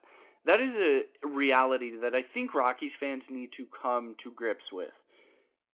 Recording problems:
phone-call audio

